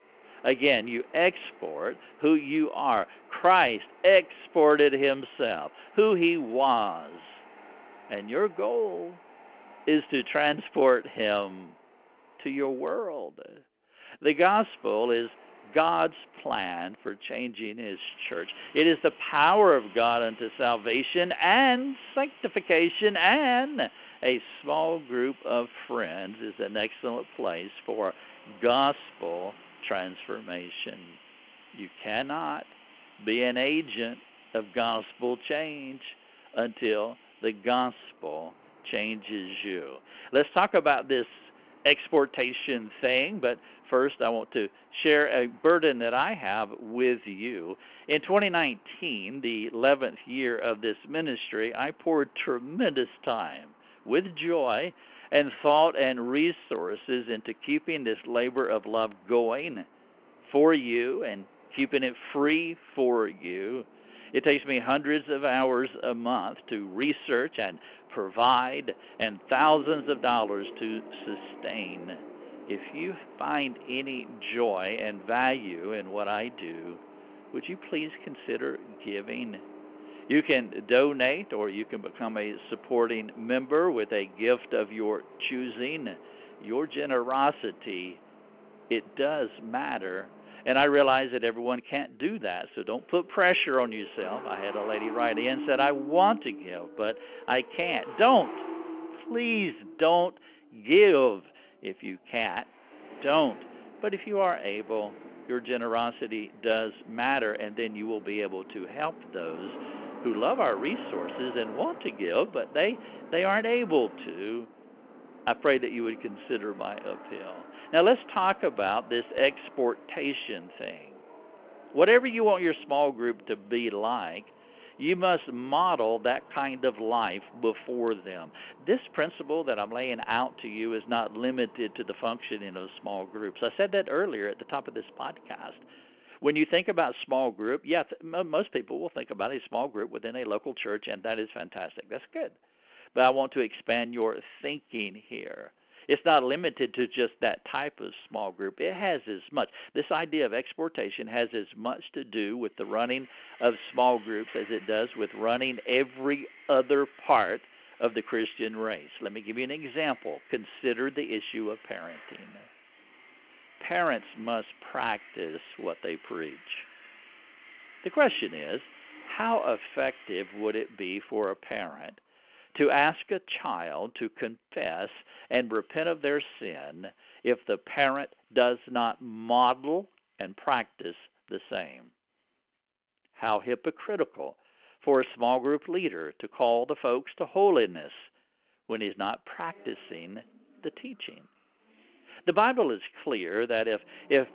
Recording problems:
phone-call audio
traffic noise; faint; throughout; 20 dB below the speech

